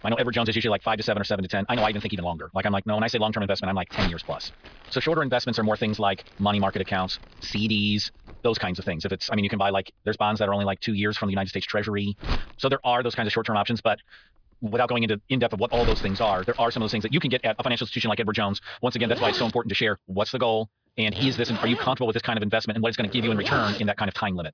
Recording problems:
wrong speed, natural pitch; too fast; 1.8 times normal speed
high frequencies cut off; noticeable; nothing above 5.5 kHz
household noises; loud; throughout; 9 dB below the speech

